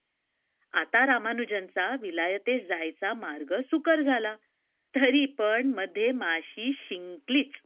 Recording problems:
phone-call audio; nothing above 3.5 kHz
background music; very faint; from 6 s on; 45 dB below the speech

